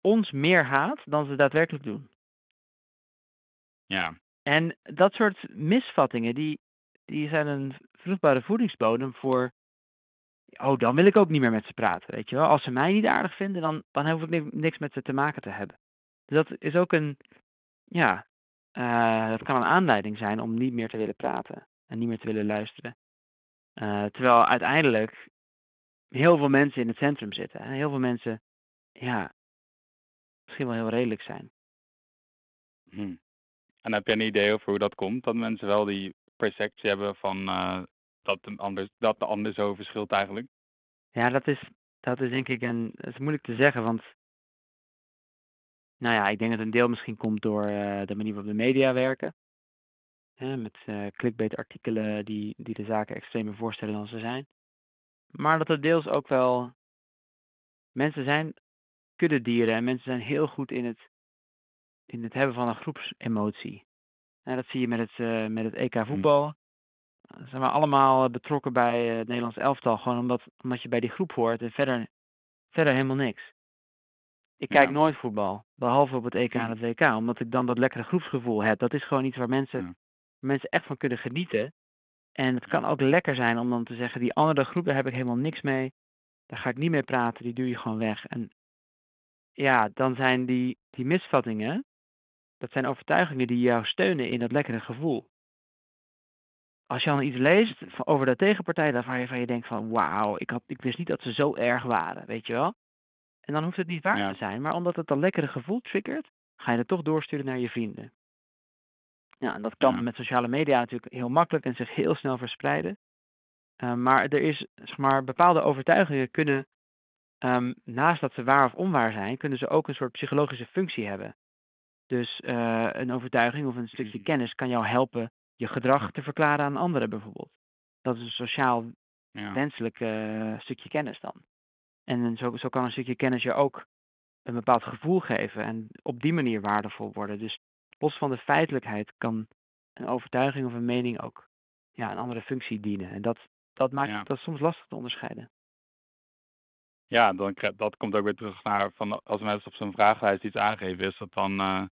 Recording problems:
phone-call audio

